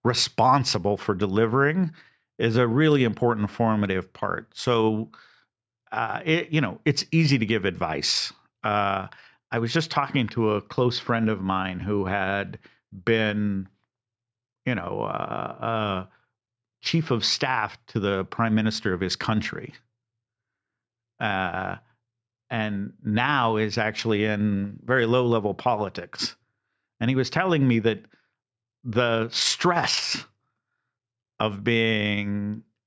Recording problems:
high frequencies cut off; noticeable; nothing above 8 kHz

